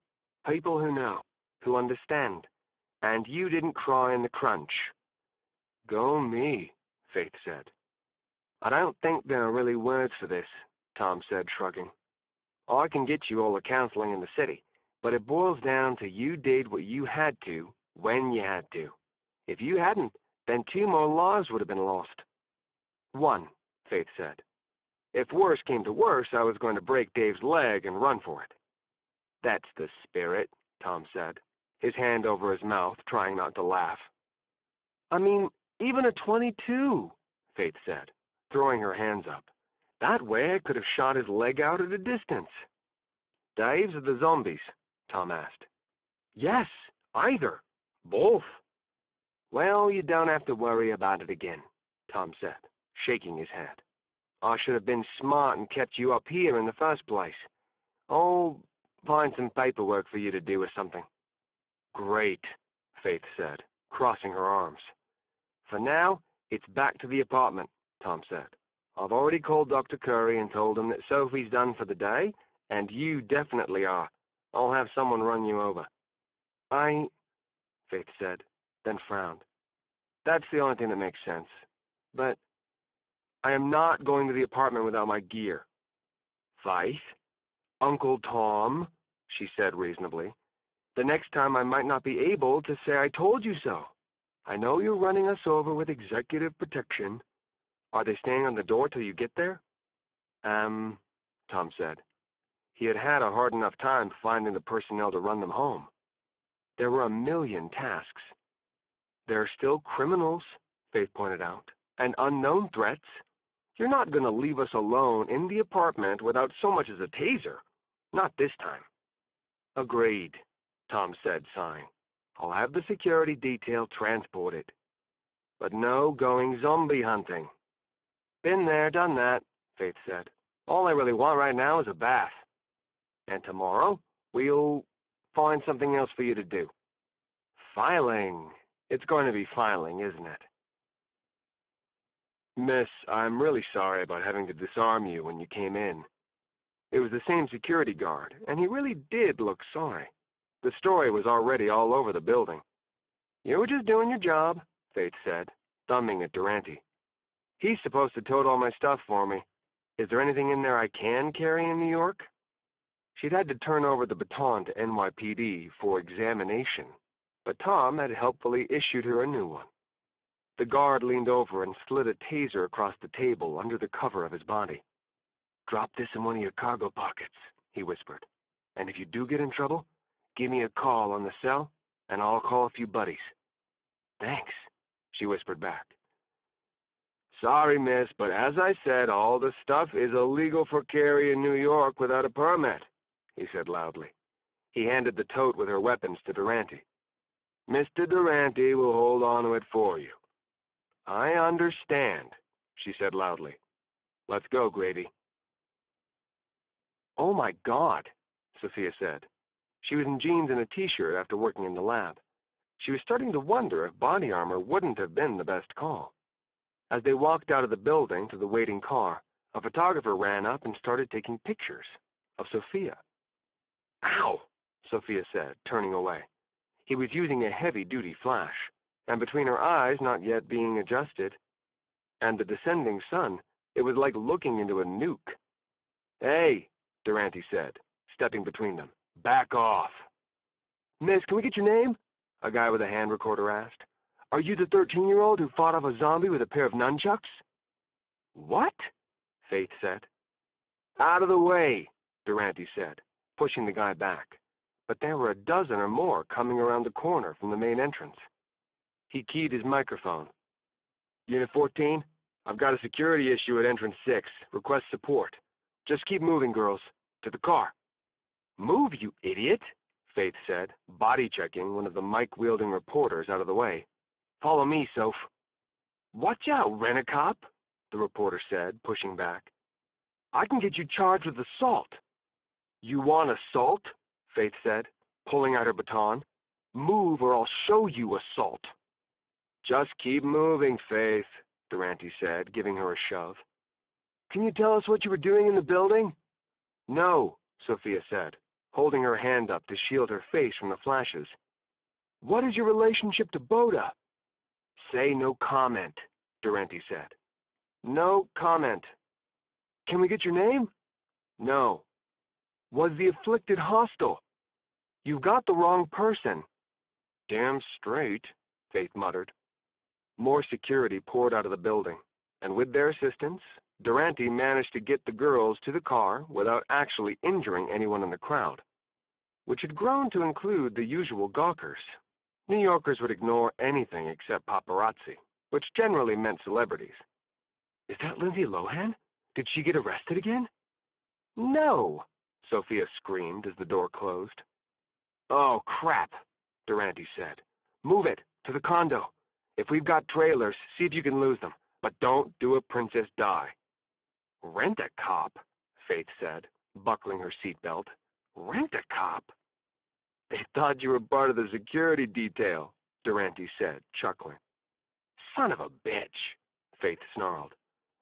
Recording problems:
phone-call audio; poor line

